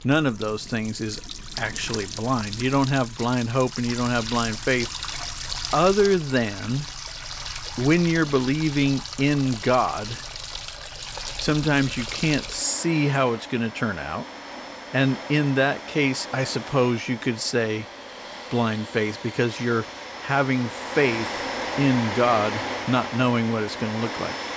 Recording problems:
high frequencies cut off; noticeable; nothing above 8 kHz
household noises; loud; throughout; 9 dB below the speech

